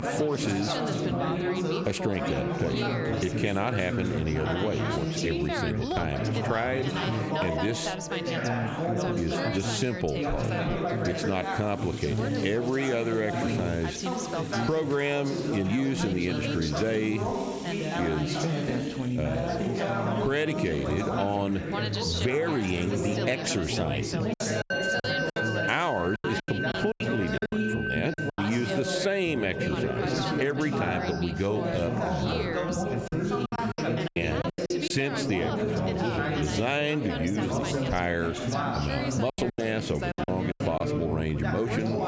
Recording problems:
high frequencies cut off; noticeable; nothing above 8 kHz
squashed, flat; somewhat
background music; loud; throughout; 9 dB below the speech
background chatter; loud; throughout; 4 voices, as loud as the speech
choppy; very; from 24 to 28 s, at 34 s and from 39 to 41 s; 14% of the speech affected

